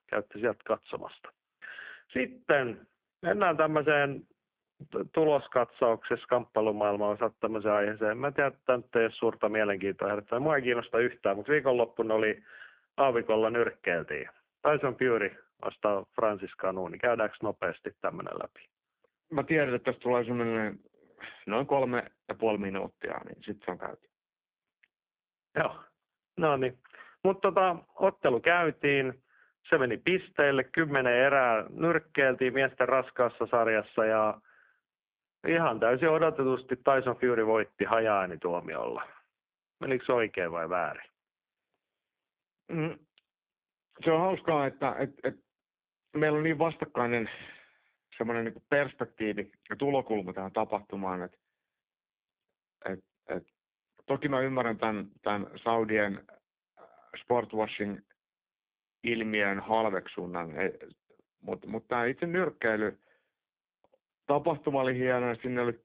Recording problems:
phone-call audio; poor line

